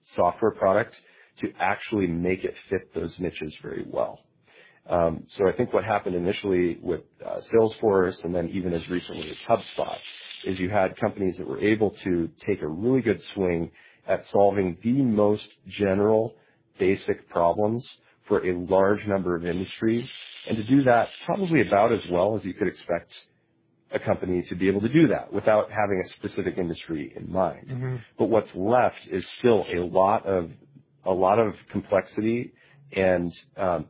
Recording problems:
garbled, watery; badly
high frequencies cut off; severe; nothing above 4 kHz
crackling; noticeable; from 9 to 11 s, from 19 to 22 s and at 29 s; 15 dB below the speech

